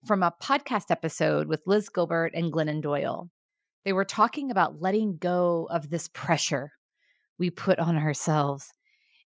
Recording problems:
high frequencies cut off; noticeable; nothing above 8 kHz

